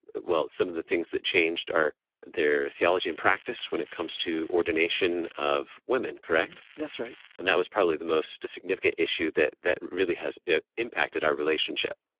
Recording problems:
phone-call audio; poor line; nothing above 3.5 kHz
crackling; faint; from 3 to 5.5 s and at 6.5 s; 25 dB below the speech

